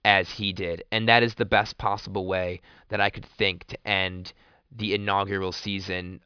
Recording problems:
high frequencies cut off; noticeable; nothing above 5.5 kHz

